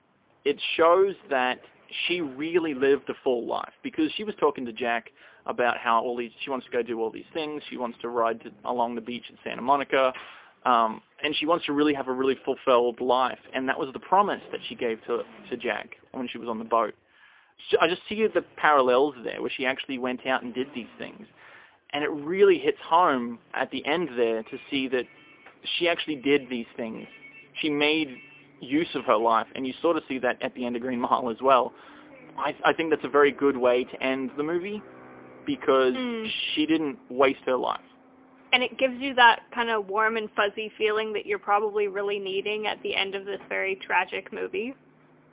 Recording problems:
phone-call audio; poor line; nothing above 3.5 kHz
traffic noise; faint; throughout; 25 dB below the speech

